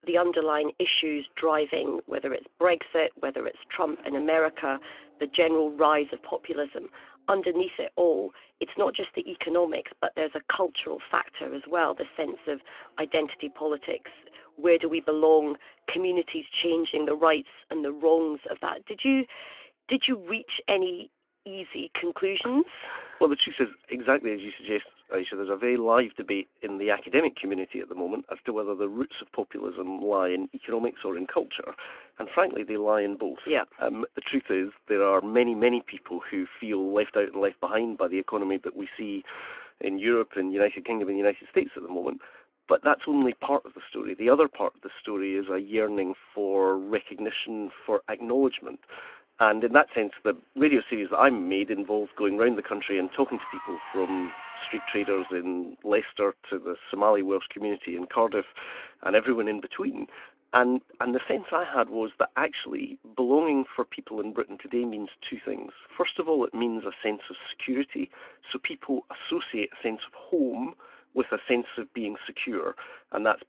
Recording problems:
phone-call audio
traffic noise; faint; throughout; 20 dB below the speech

